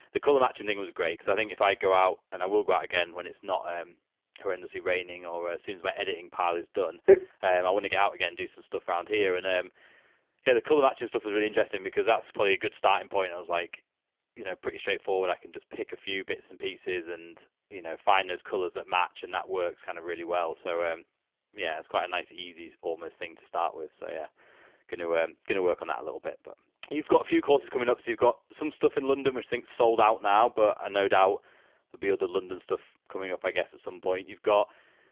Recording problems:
phone-call audio; poor line; nothing above 3.5 kHz

